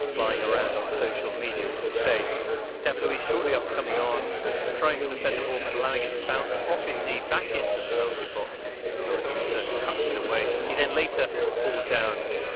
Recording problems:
phone-call audio; poor line; nothing above 4 kHz
chatter from many people; very loud; throughout; 1 dB above the speech

